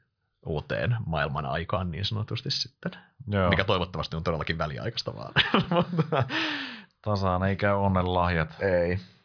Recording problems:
high frequencies cut off; noticeable; nothing above 5.5 kHz

